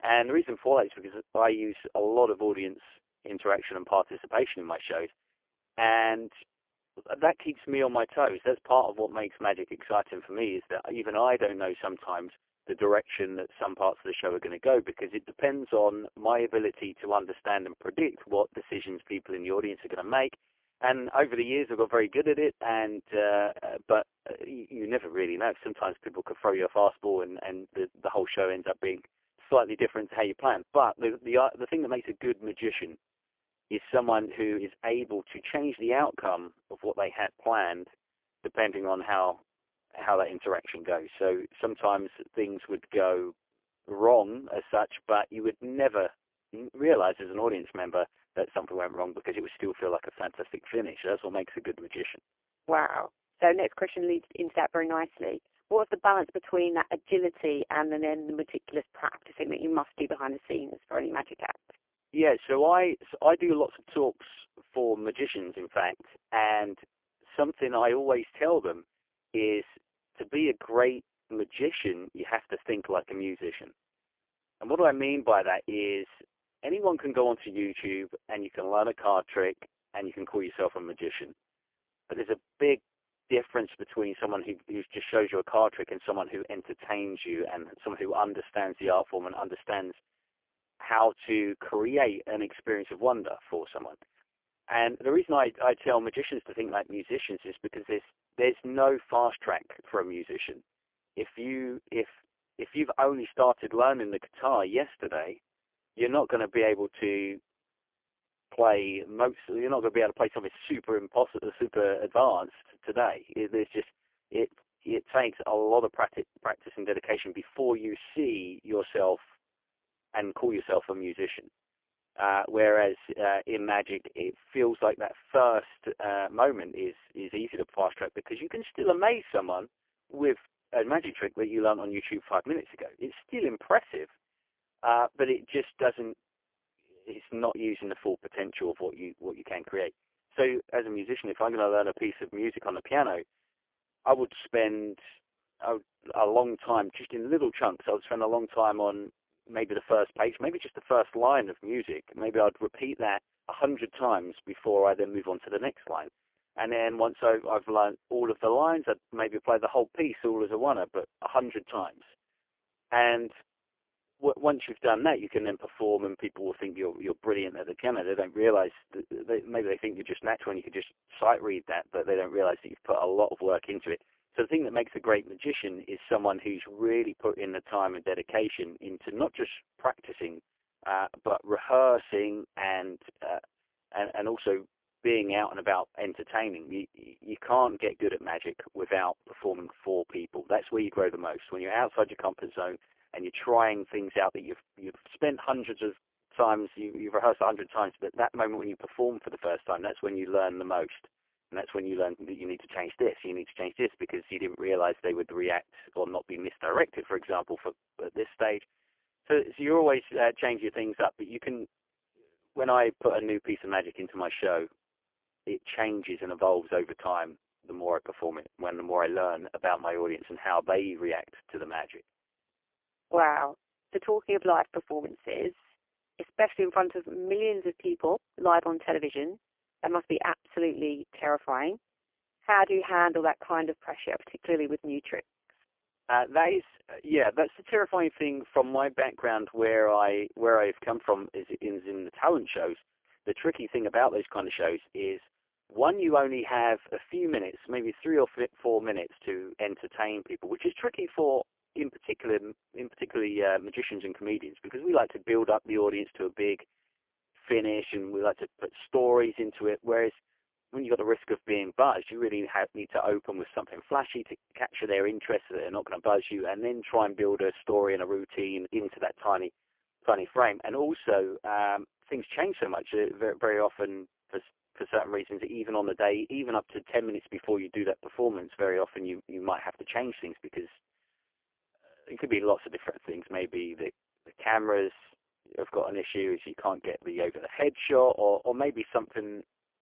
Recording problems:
phone-call audio; poor line; nothing above 3 kHz

